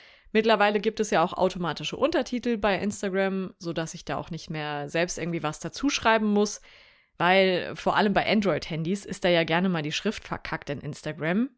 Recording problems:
high frequencies cut off; noticeable; nothing above 8 kHz

